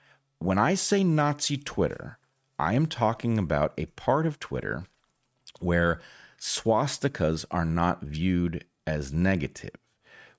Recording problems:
high frequencies cut off; noticeable; nothing above 8 kHz

